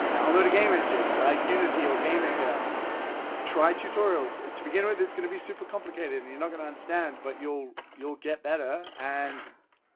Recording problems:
phone-call audio
traffic noise; loud; throughout; 1 dB below the speech

